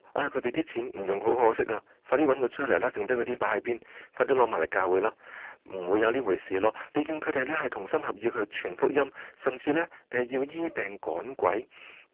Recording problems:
phone-call audio; poor line
distortion; heavy; 10% of the sound clipped

